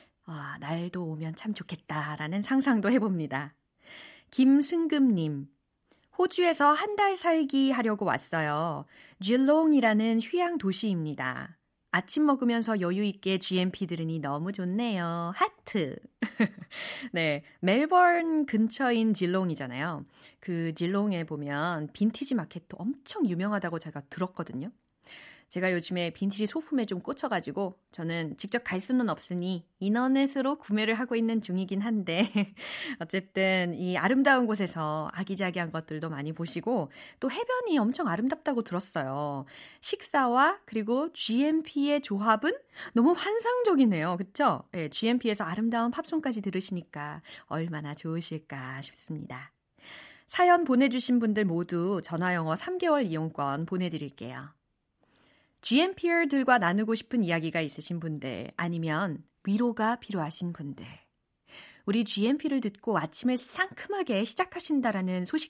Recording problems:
high frequencies cut off; severe; nothing above 4 kHz

